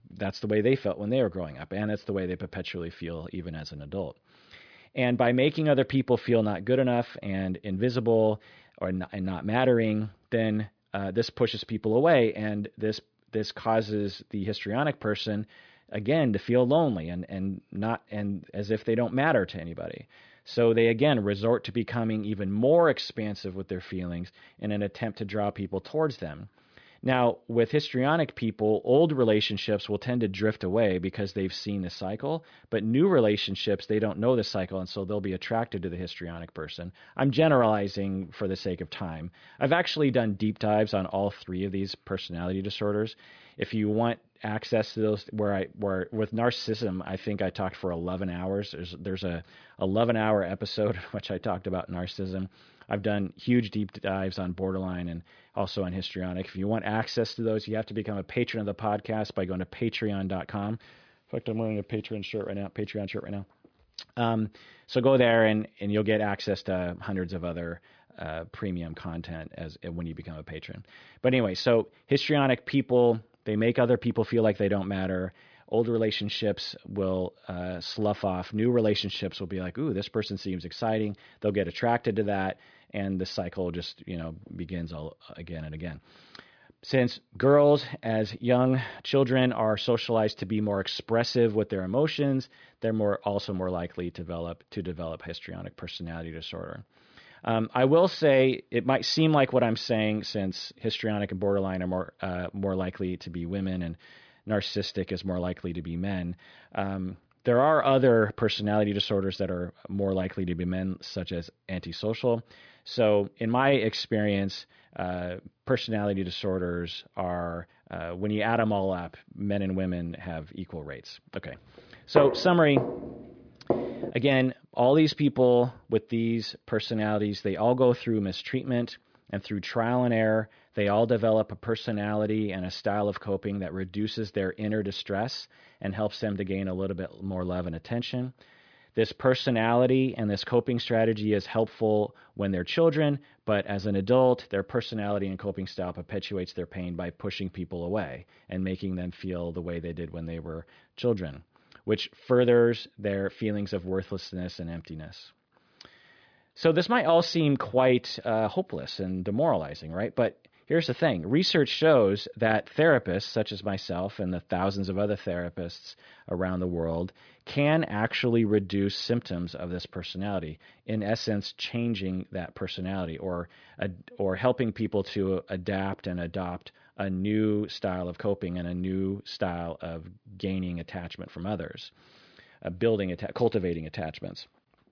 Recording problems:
high frequencies cut off; noticeable; nothing above 5.5 kHz
footsteps; loud; from 2:02 to 2:04; peak level with the speech

